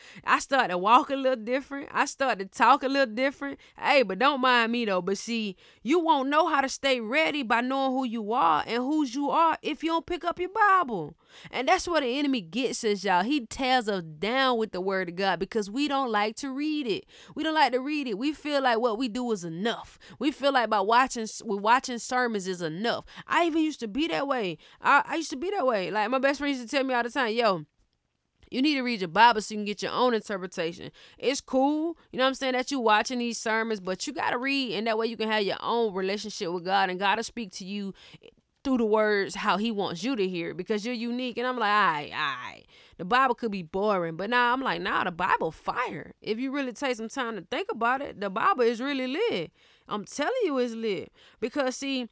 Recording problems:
high frequencies cut off; noticeable; nothing above 8 kHz

